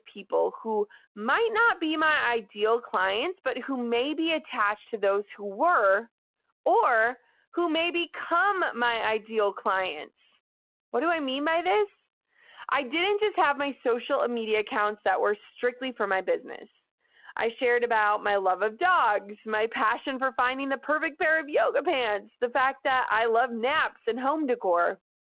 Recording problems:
phone-call audio

